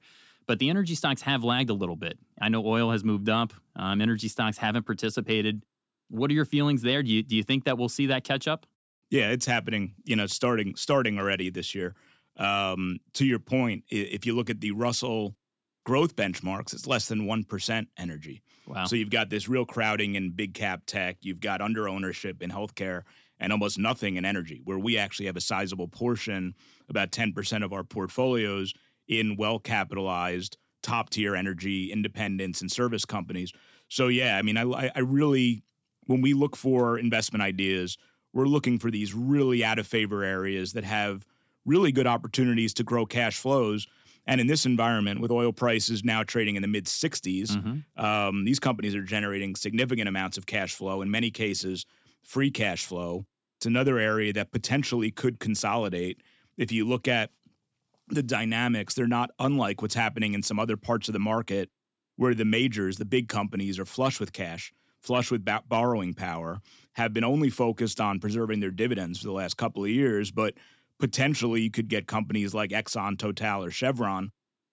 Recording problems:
high frequencies cut off; noticeable; nothing above 8 kHz

